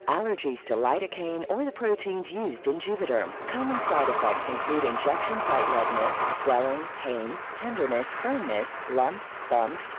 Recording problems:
phone-call audio
distortion; slight; 15 dB below the speech
traffic noise; loud; from 3 s on; 1 dB below the speech
murmuring crowd; noticeable; throughout; 20 dB below the speech

